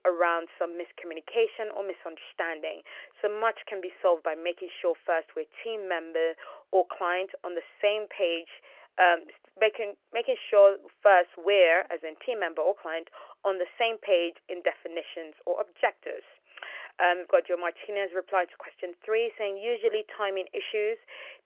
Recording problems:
phone-call audio; nothing above 3 kHz

